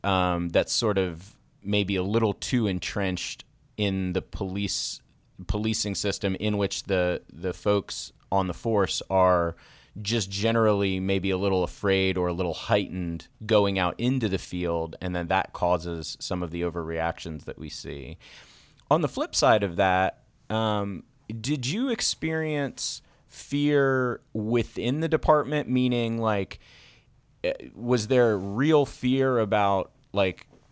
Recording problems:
high frequencies cut off; noticeable; nothing above 8 kHz

